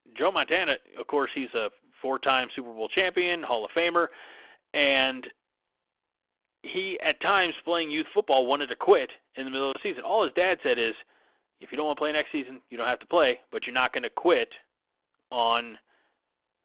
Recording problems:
phone-call audio; nothing above 3.5 kHz

